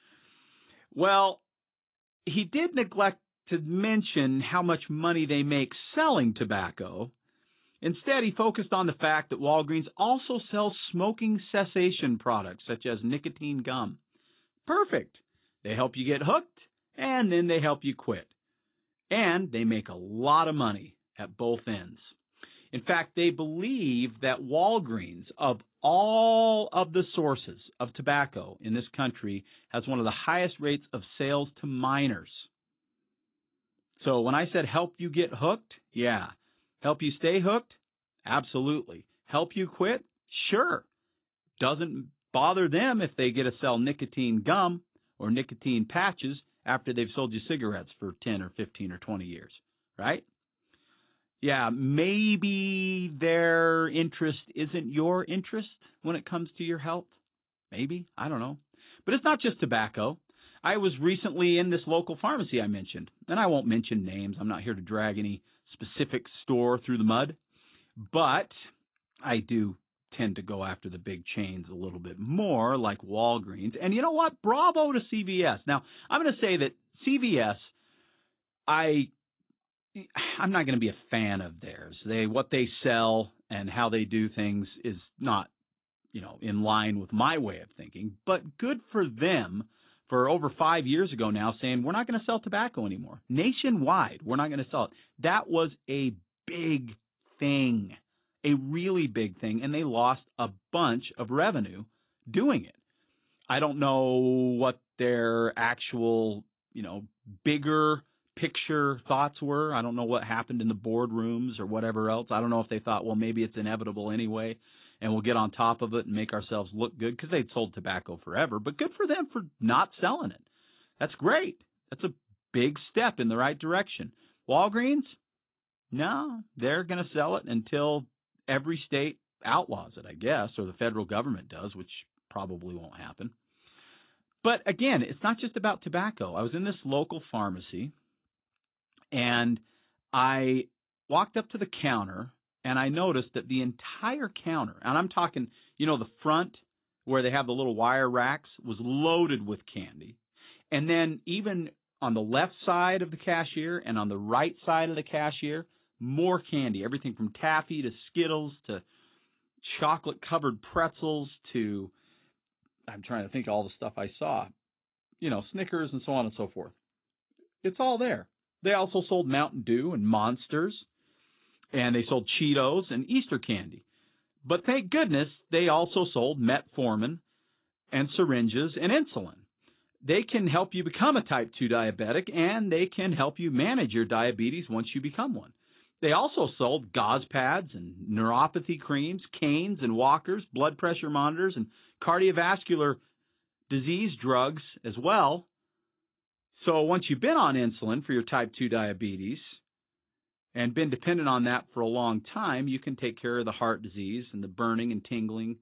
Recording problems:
high frequencies cut off; severe; nothing above 4 kHz
garbled, watery; slightly

